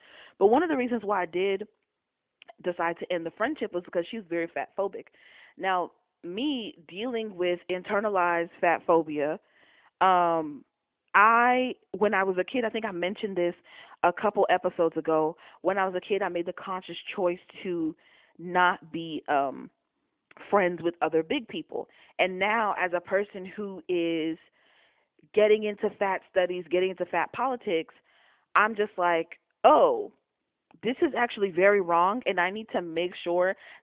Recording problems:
phone-call audio; nothing above 3 kHz

